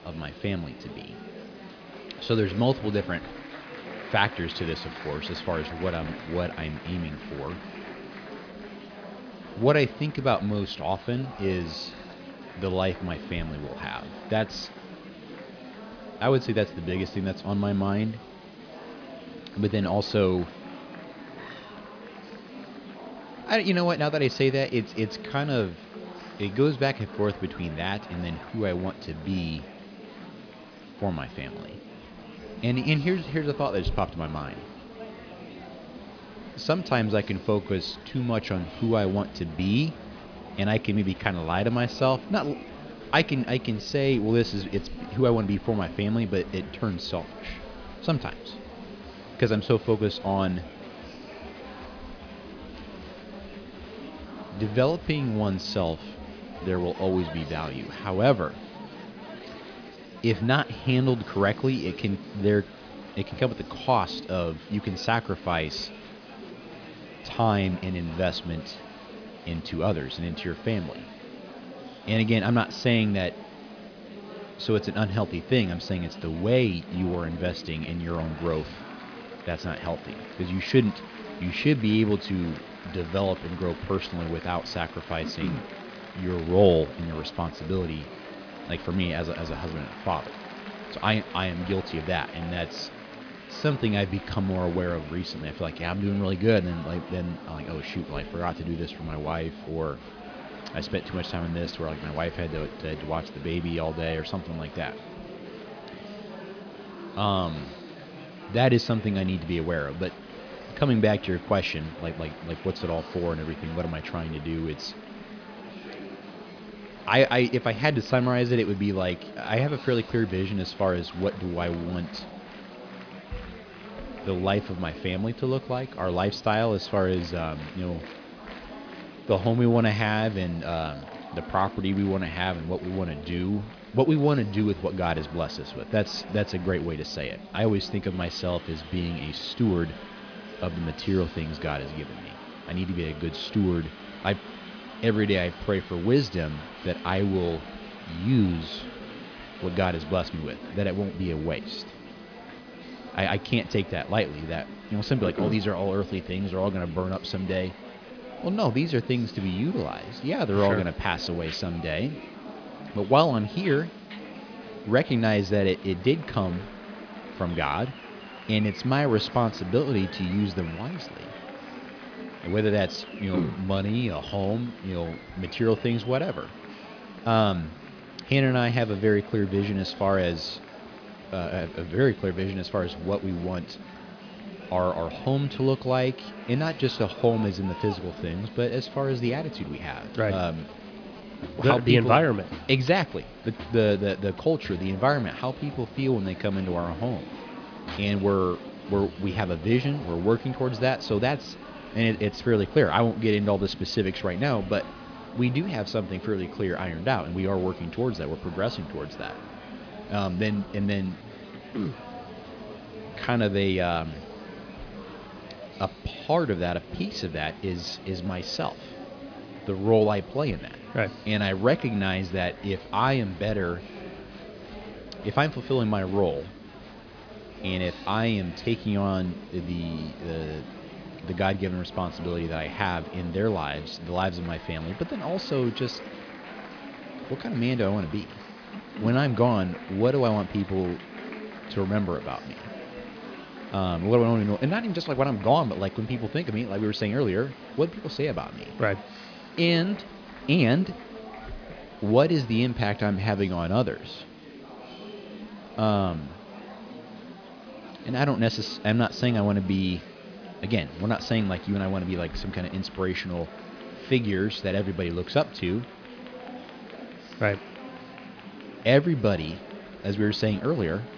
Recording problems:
high frequencies cut off; noticeable; nothing above 5.5 kHz
murmuring crowd; noticeable; throughout; 15 dB below the speech
hiss; faint; throughout; 25 dB below the speech

